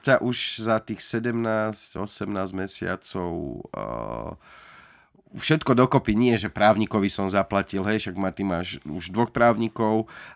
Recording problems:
high frequencies cut off; severe; nothing above 4 kHz

